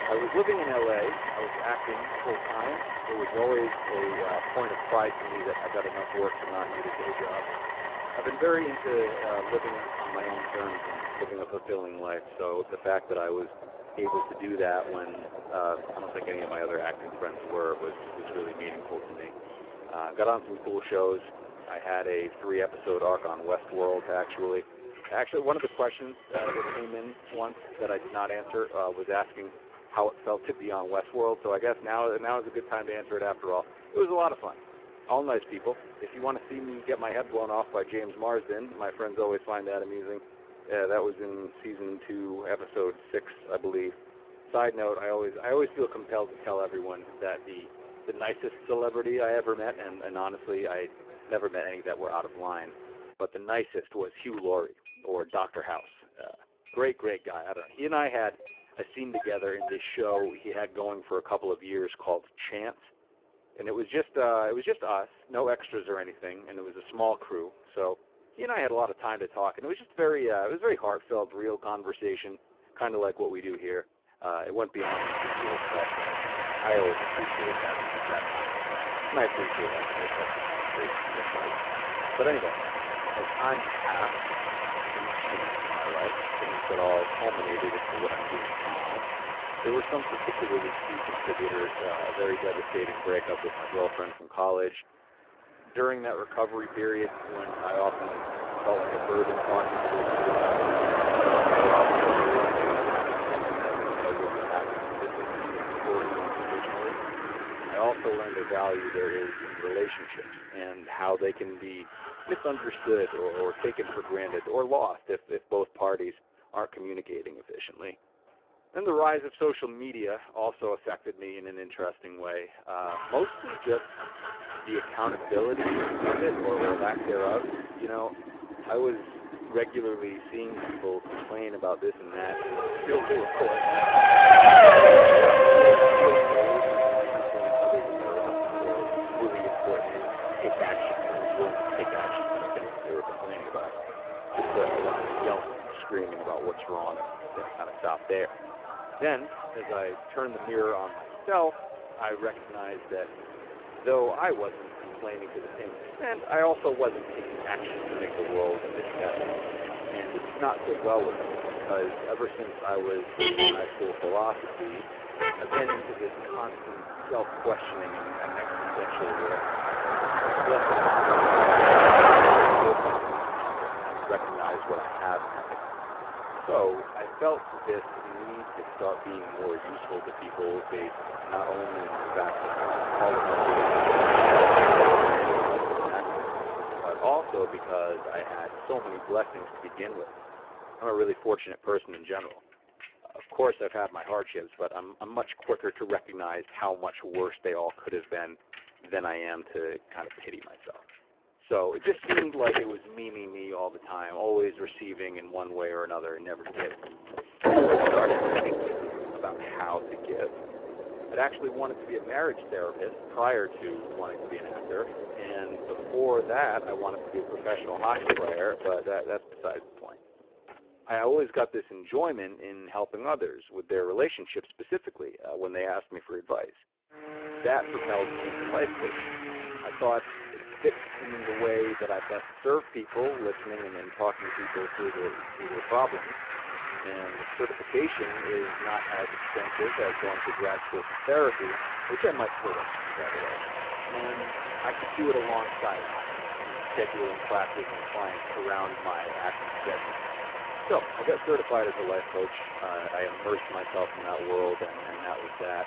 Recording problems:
phone-call audio; poor line
traffic noise; very loud; throughout; 5 dB above the speech

